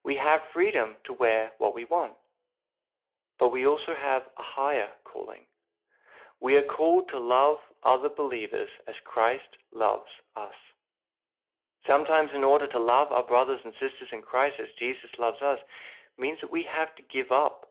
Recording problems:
phone-call audio

